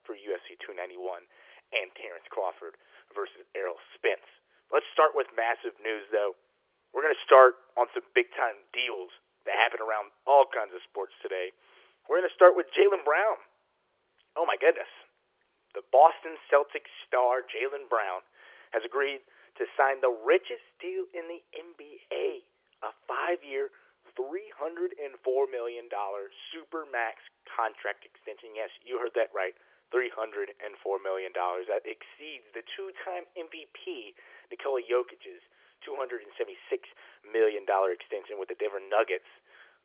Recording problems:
phone-call audio; nothing above 3.5 kHz

